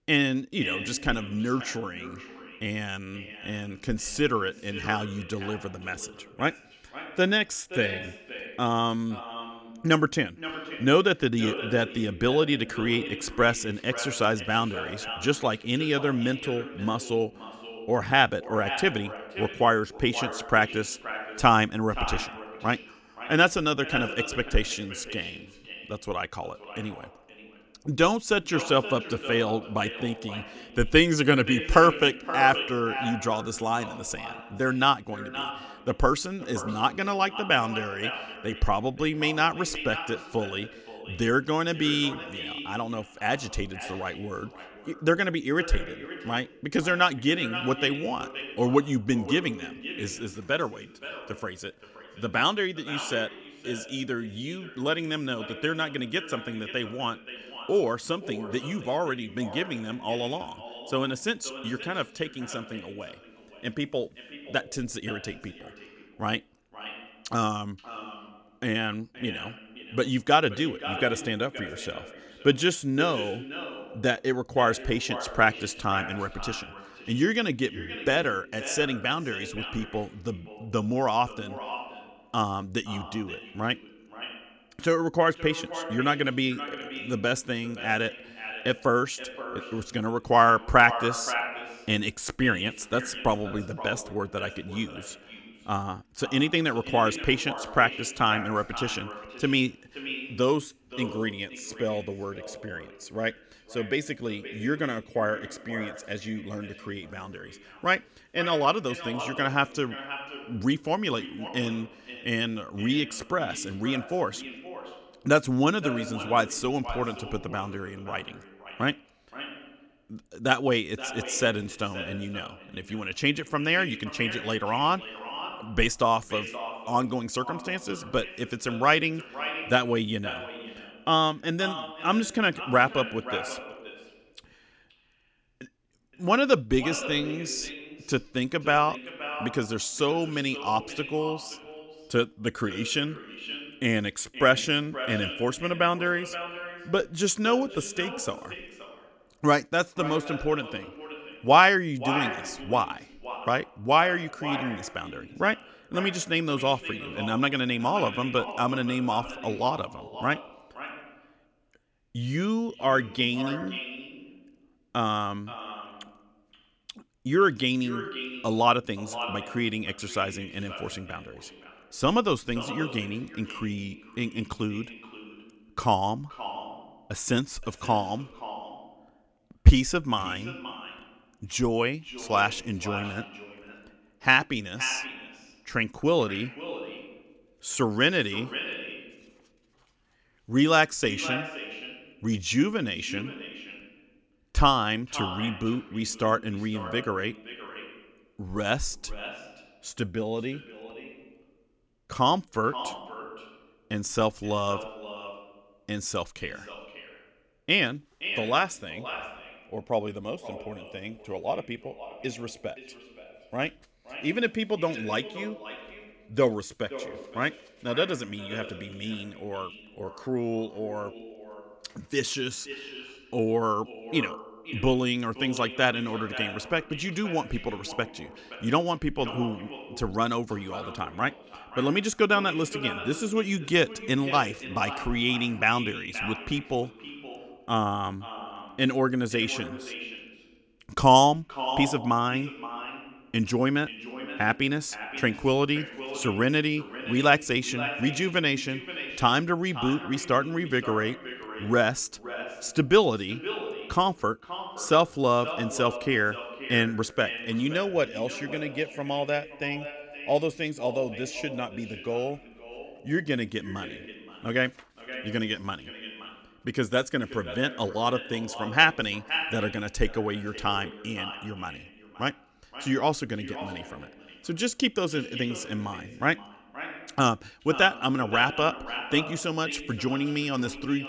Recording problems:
echo of what is said; strong; throughout; 520 ms later, 10 dB below the speech
high frequencies cut off; noticeable; nothing above 8 kHz

